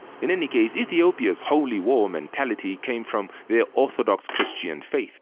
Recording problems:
phone-call audio; nothing above 3 kHz
traffic noise; noticeable; throughout; 15 dB below the speech

